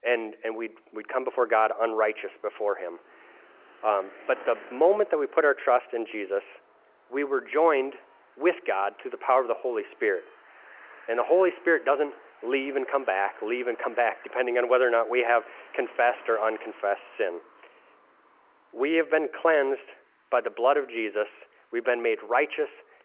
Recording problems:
phone-call audio
traffic noise; faint; throughout; 25 dB below the speech

